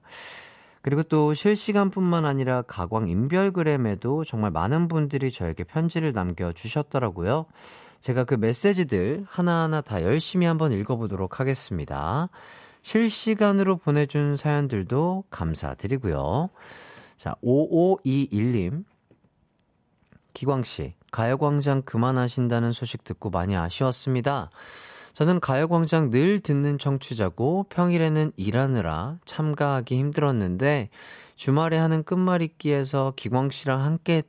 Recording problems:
high frequencies cut off; severe; nothing above 4 kHz

